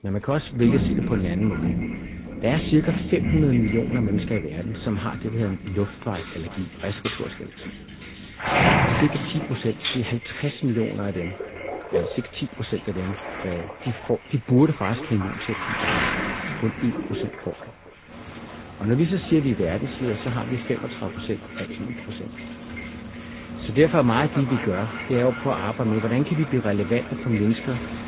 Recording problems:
high frequencies cut off; severe; nothing above 4 kHz
echo of what is said; noticeable; throughout; 390 ms later, 15 dB below the speech
garbled, watery; slightly
rain or running water; loud; throughout; 5 dB below the speech
keyboard typing; noticeable; from 6.5 to 10 s; peak 4 dB below the speech

